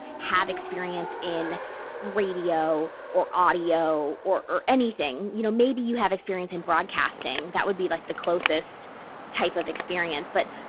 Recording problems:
phone-call audio; poor line
traffic noise; noticeable; throughout; 10 dB below the speech

